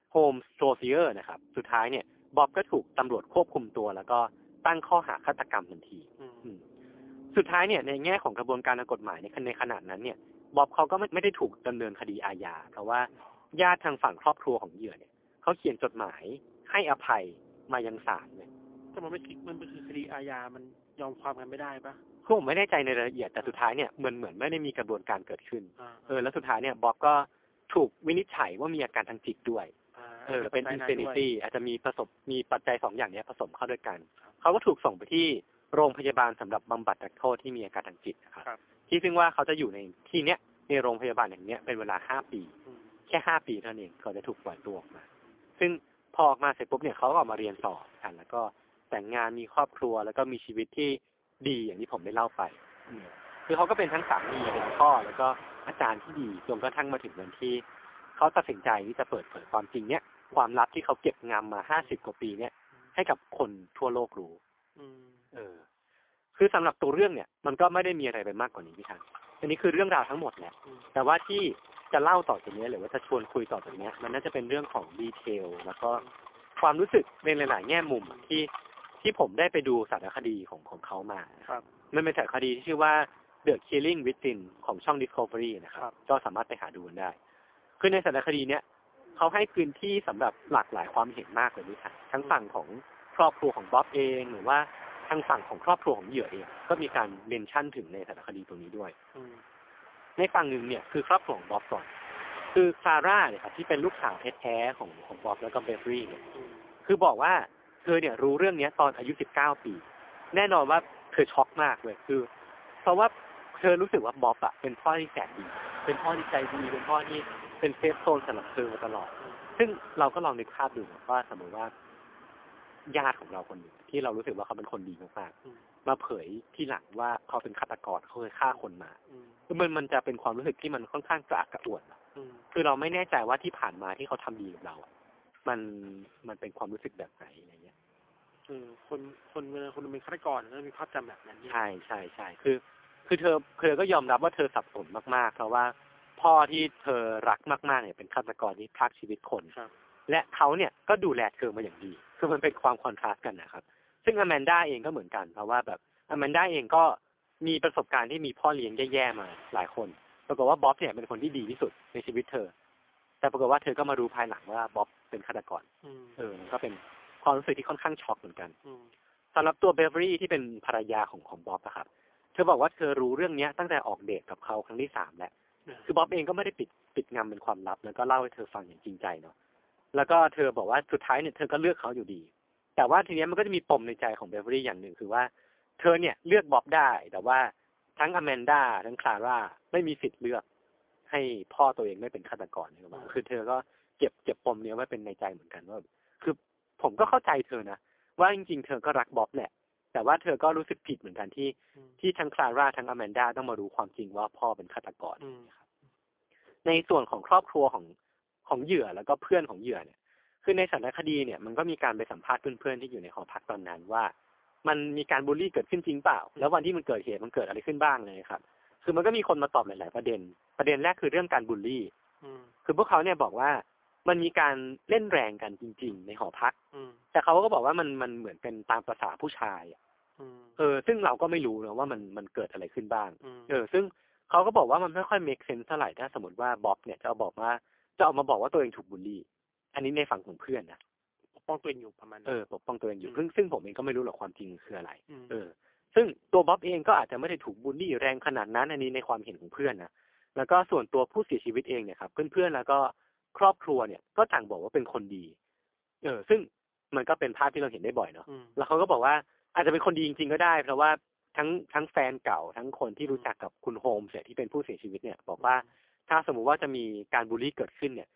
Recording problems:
phone-call audio; poor line; nothing above 3.5 kHz
traffic noise; noticeable; throughout; 20 dB below the speech

